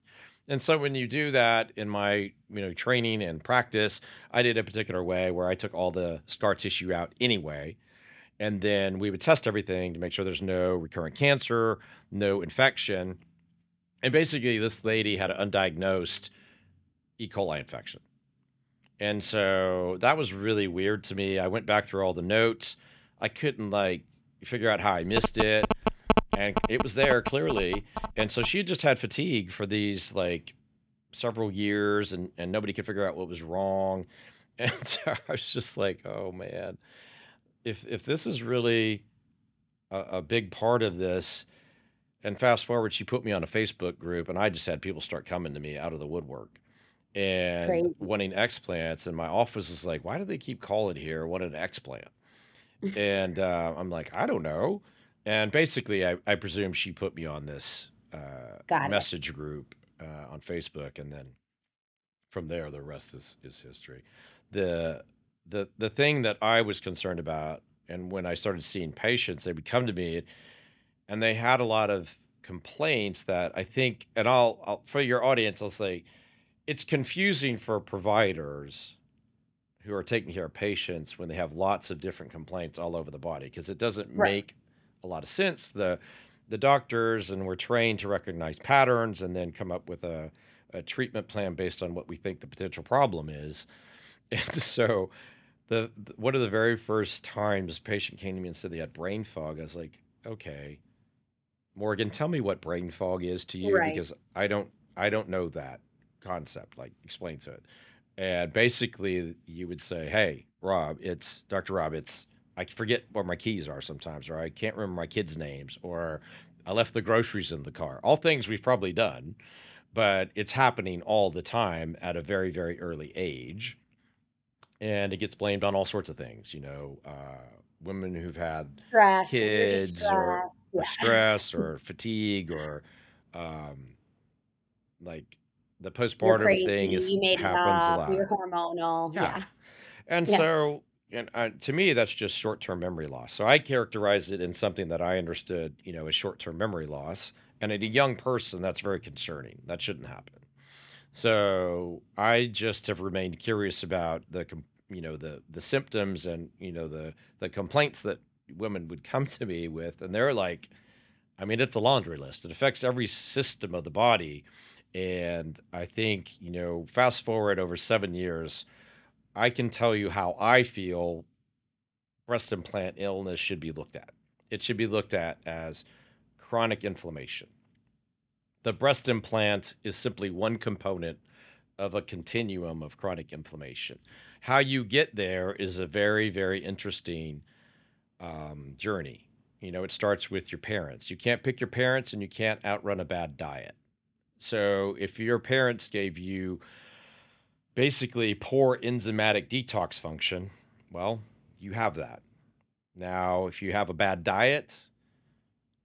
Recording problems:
high frequencies cut off; severe; nothing above 4 kHz
phone ringing; loud; from 25 to 28 s; peak 3 dB above the speech

